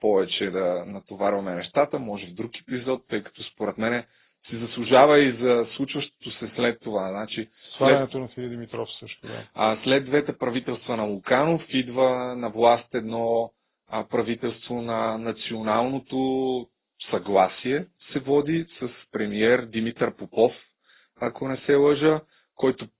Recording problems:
garbled, watery; badly
high frequencies cut off; severe; nothing above 4 kHz

